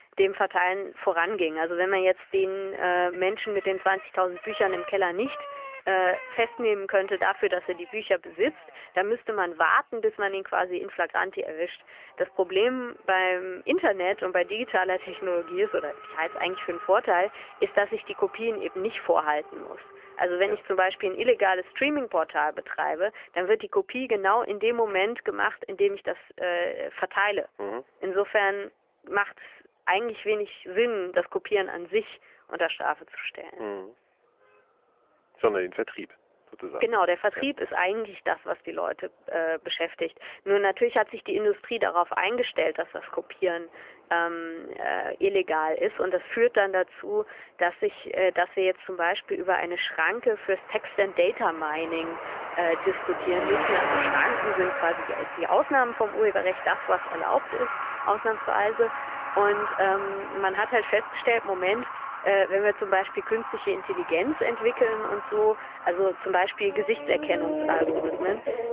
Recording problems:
phone-call audio; nothing above 3.5 kHz
traffic noise; loud; throughout; 7 dB below the speech

